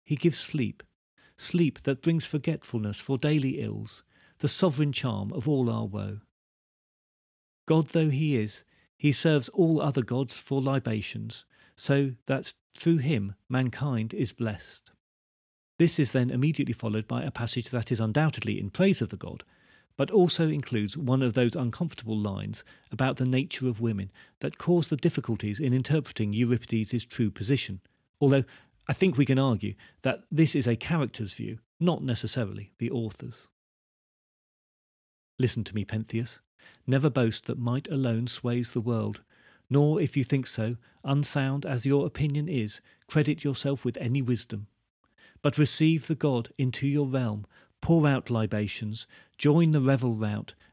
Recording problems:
high frequencies cut off; severe; nothing above 4 kHz

